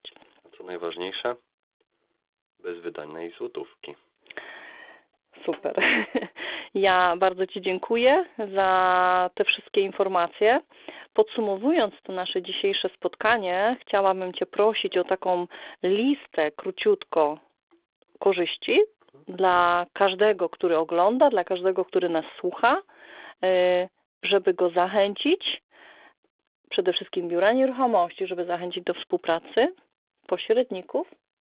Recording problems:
phone-call audio

